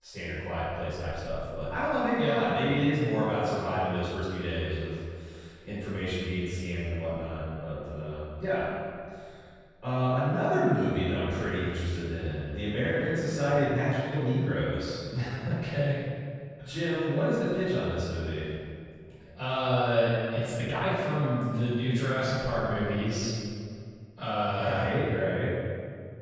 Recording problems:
room echo; strong; dies away in 1.9 s
off-mic speech; far
high frequencies cut off; noticeable; nothing above 8 kHz
uneven, jittery; strongly; from 1 to 24 s

